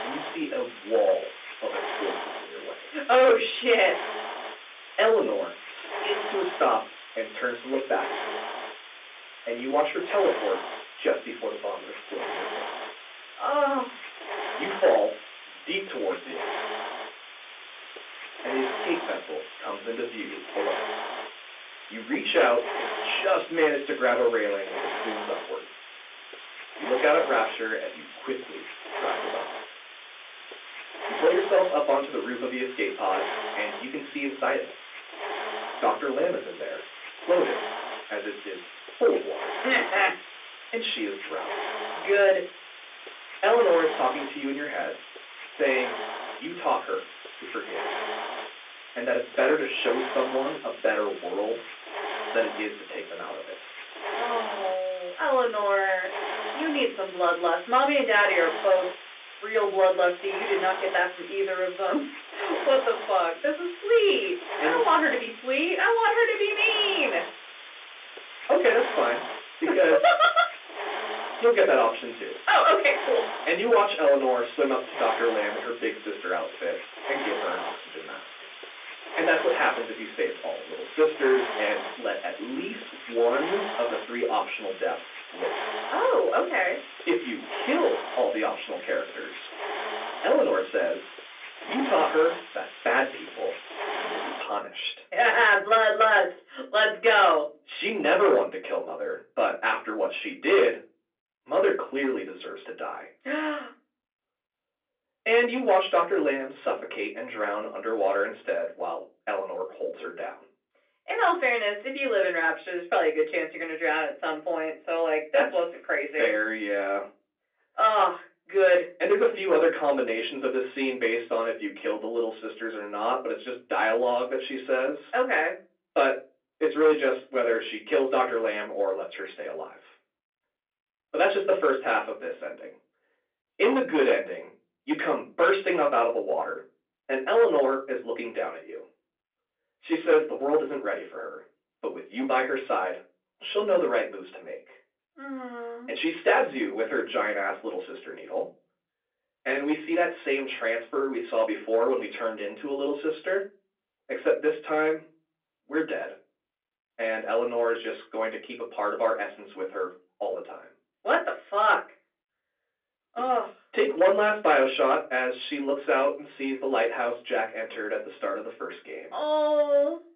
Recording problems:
off-mic speech; far
phone-call audio
distortion; slight; 10 dB below the speech
room echo; very slight; dies away in 0.3 s
hiss; noticeable; until 1:34; 10 dB below the speech

